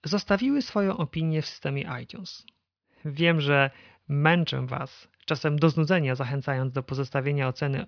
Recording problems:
high frequencies cut off; noticeable; nothing above 5.5 kHz

